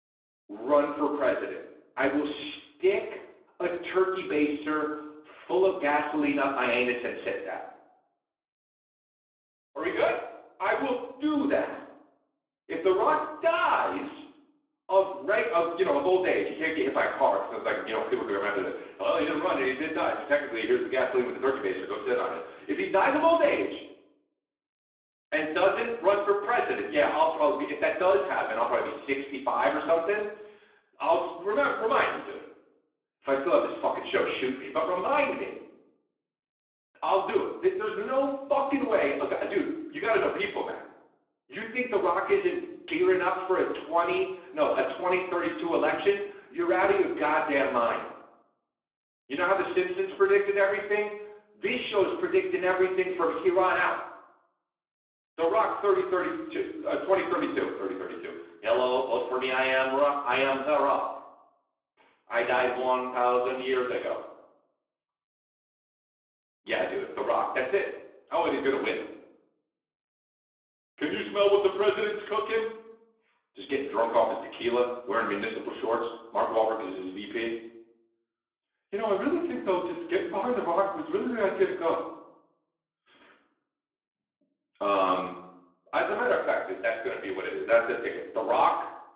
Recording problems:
off-mic speech; far
room echo; slight; dies away in 0.7 s
phone-call audio

